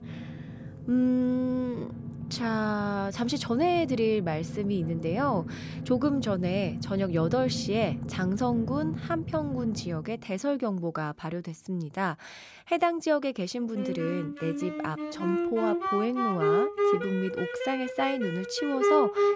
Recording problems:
high frequencies cut off; noticeable; nothing above 8 kHz
background music; loud; throughout; 3 dB below the speech

